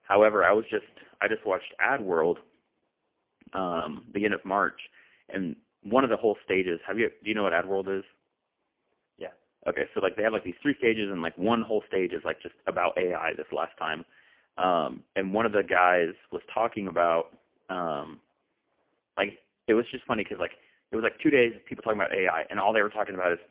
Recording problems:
phone-call audio; poor line; nothing above 3 kHz

